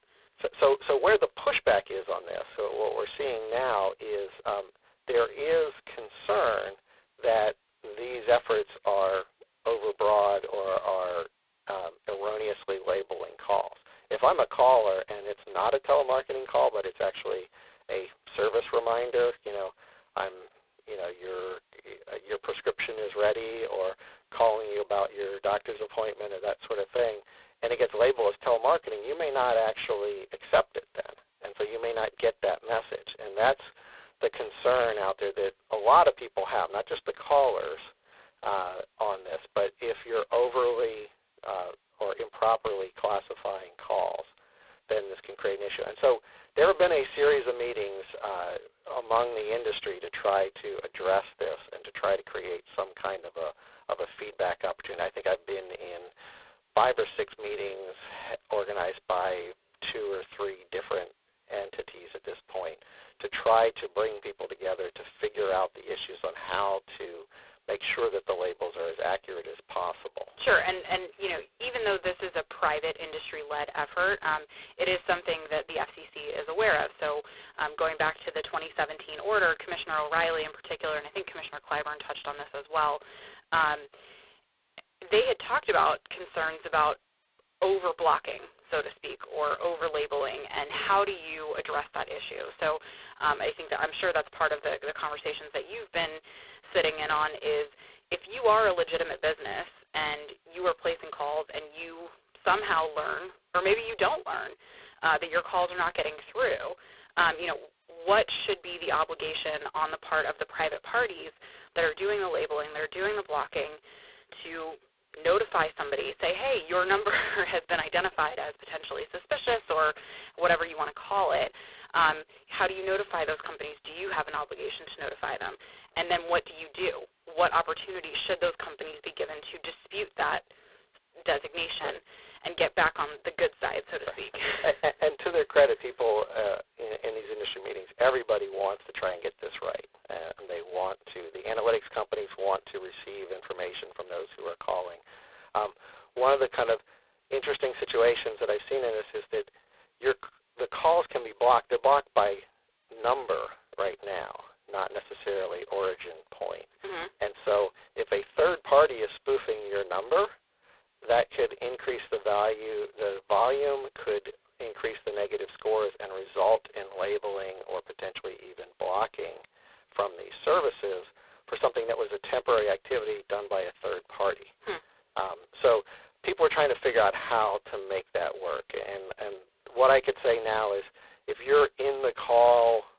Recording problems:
phone-call audio; poor line; nothing above 4 kHz

